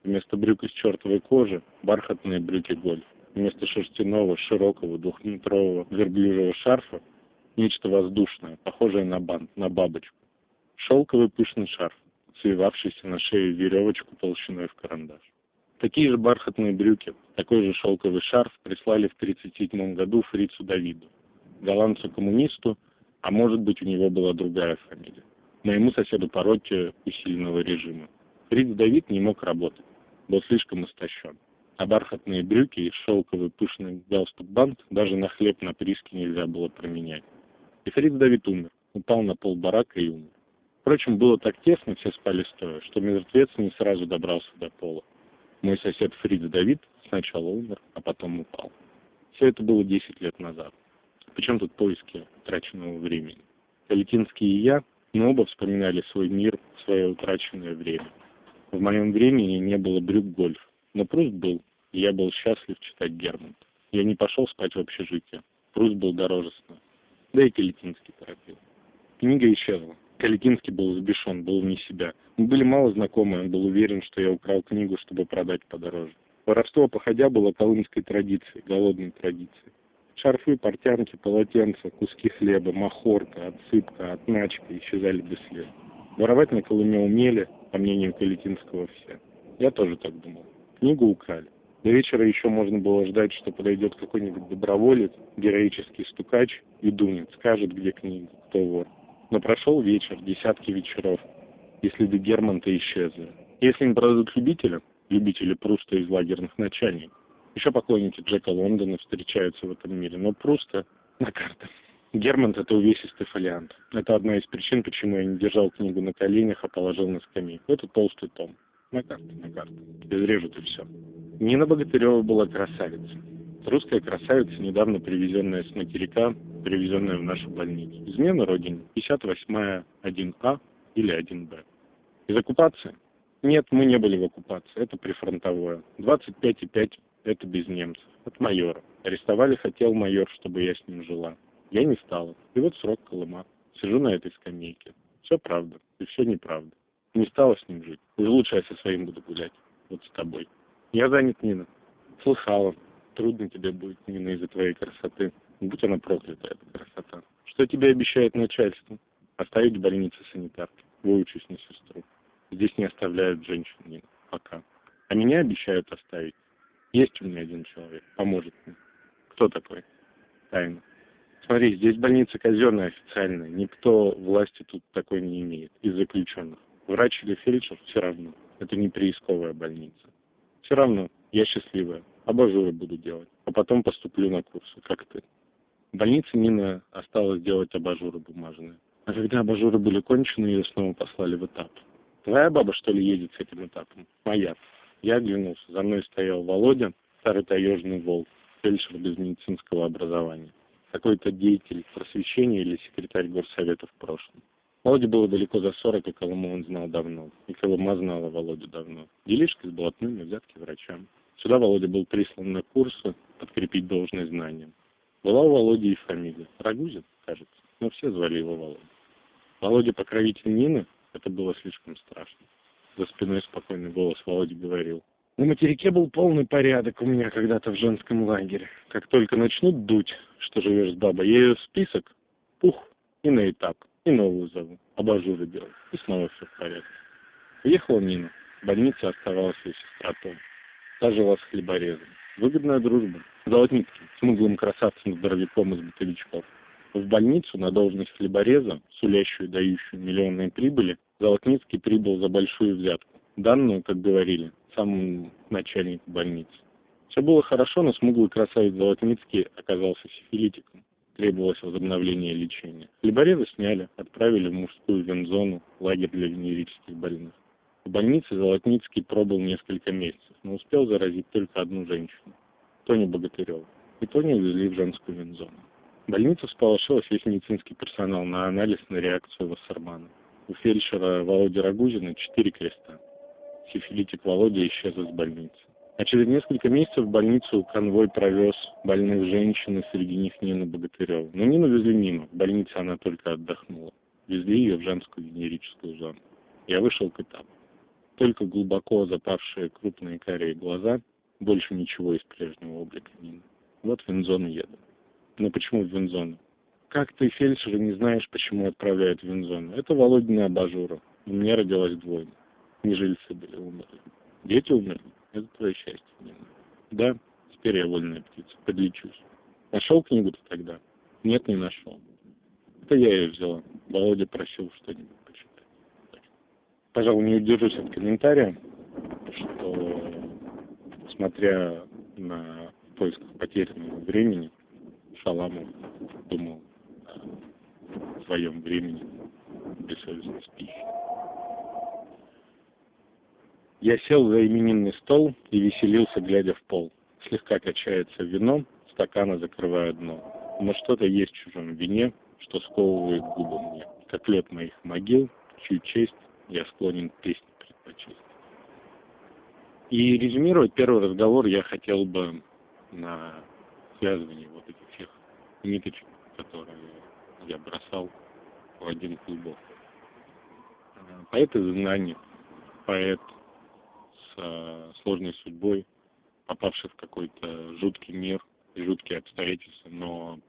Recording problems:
phone-call audio; poor line; nothing above 3.5 kHz
wind in the background; faint; throughout; 25 dB below the speech

